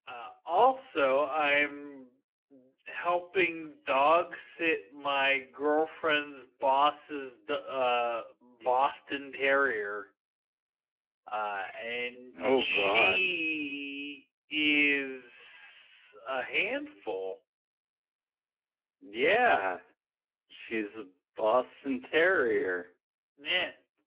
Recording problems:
wrong speed, natural pitch; too slow; 0.6 times normal speed
phone-call audio

